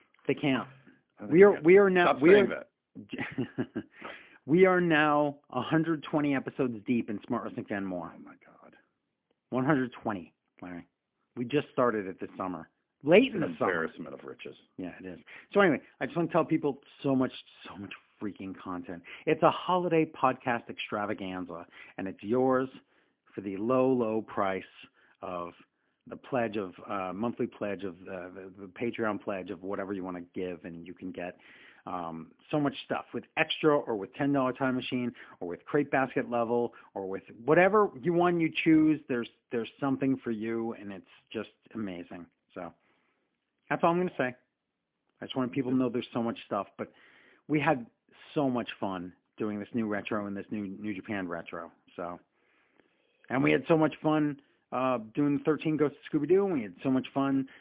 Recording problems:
phone-call audio; poor line; nothing above 3.5 kHz

